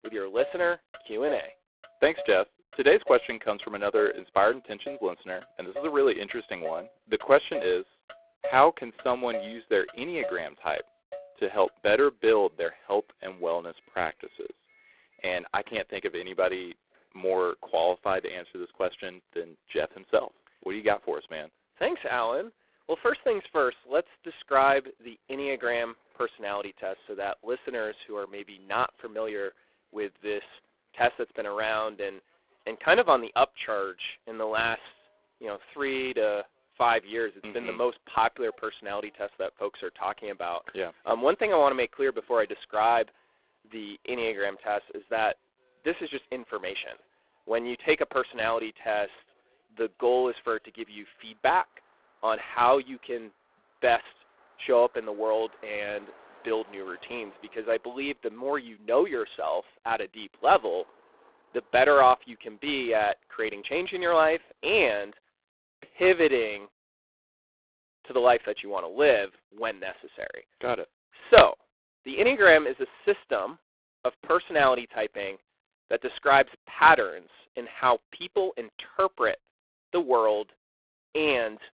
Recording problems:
phone-call audio; poor line; nothing above 4 kHz
traffic noise; noticeable; until 1:05; 15 dB below the speech

